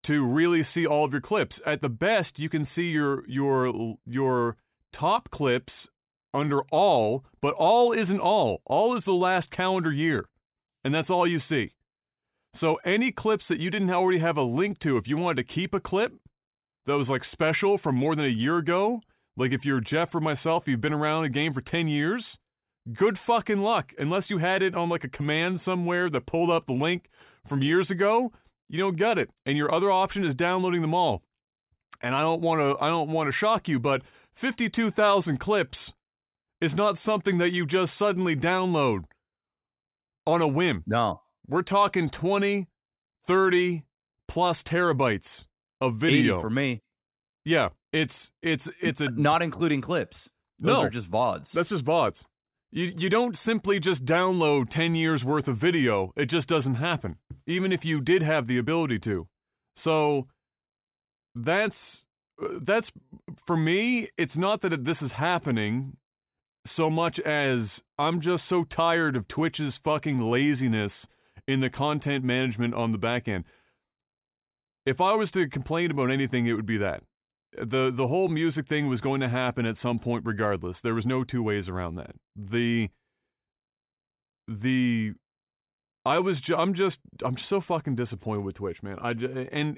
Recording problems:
high frequencies cut off; severe; nothing above 4 kHz

